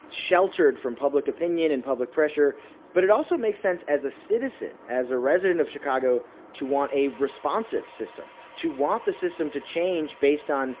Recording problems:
phone-call audio; poor line; nothing above 3.5 kHz
traffic noise; faint; throughout; 25 dB below the speech

